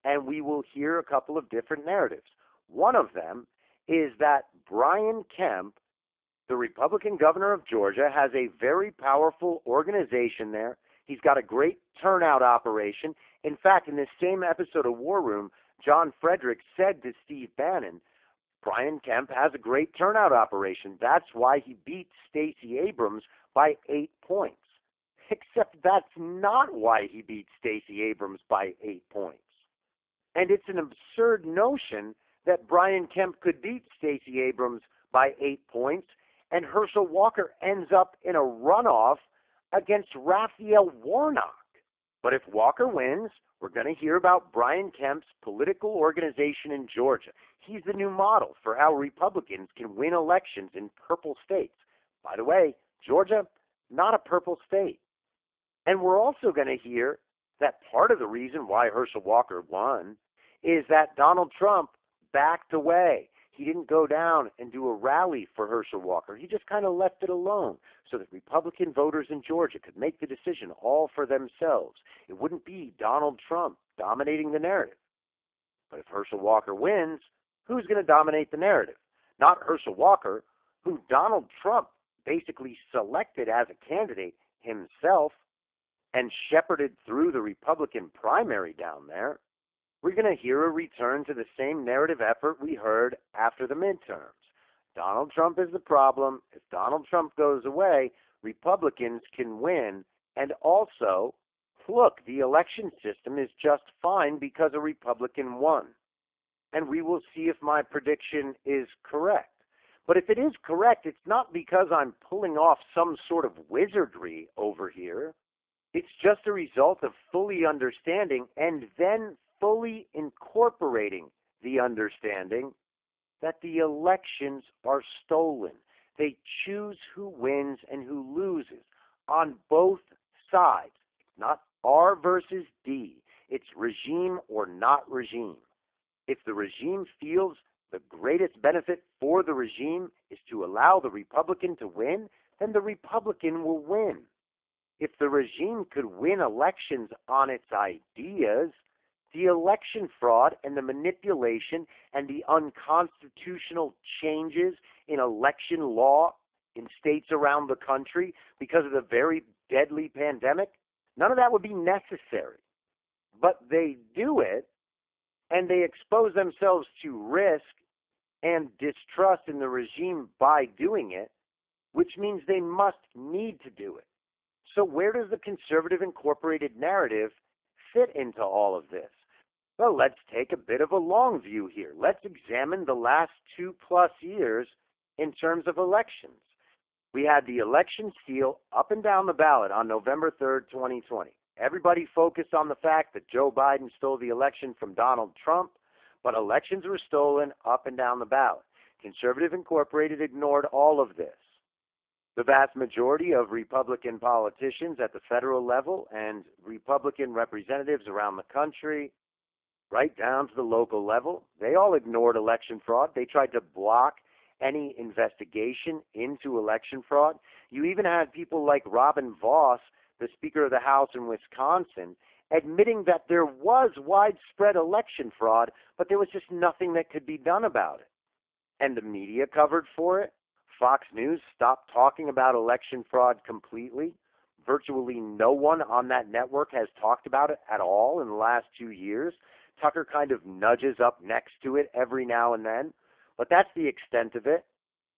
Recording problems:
phone-call audio; poor line

